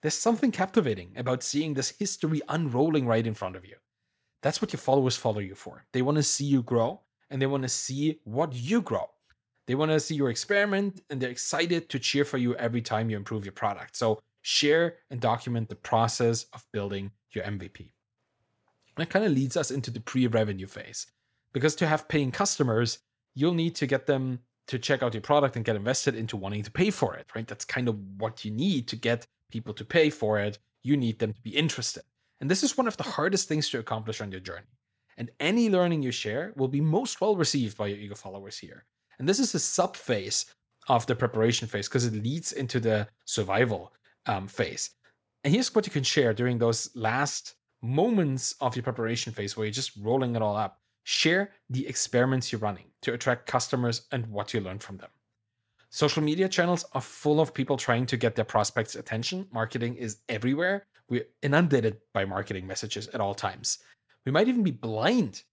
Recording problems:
high frequencies cut off; noticeable; nothing above 8 kHz

